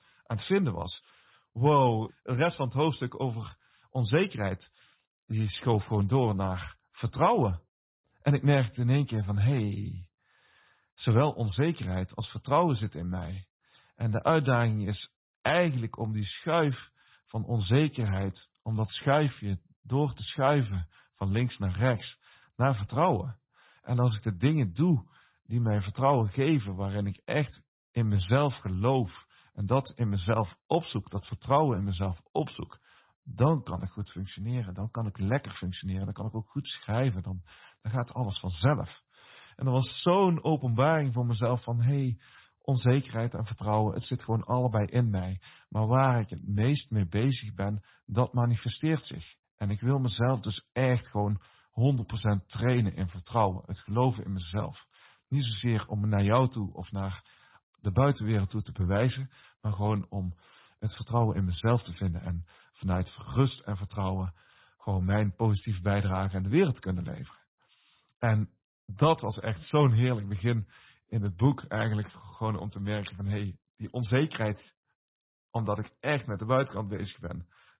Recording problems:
high frequencies cut off; severe; nothing above 4 kHz
garbled, watery; slightly

